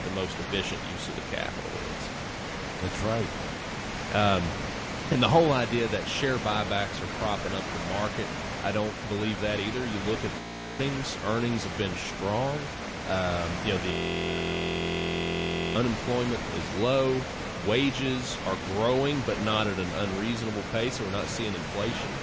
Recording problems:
echo of what is said; noticeable; from 6.5 s on; 570 ms later, 15 dB below the speech
garbled, watery; slightly; nothing above 8 kHz
high frequencies cut off; slight
hiss; loud; throughout; 5 dB below the speech
audio freezing; at 10 s and at 14 s for 2 s

